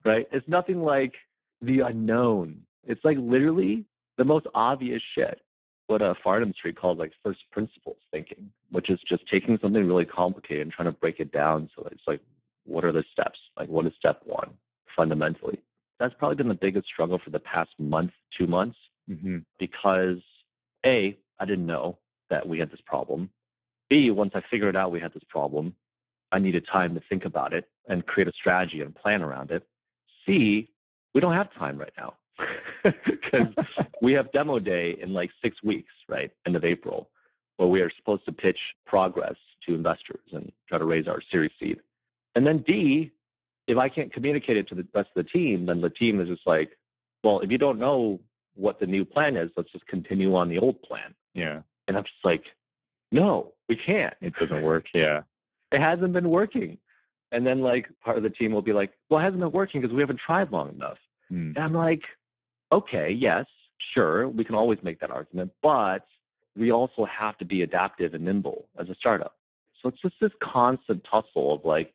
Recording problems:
phone-call audio; poor line

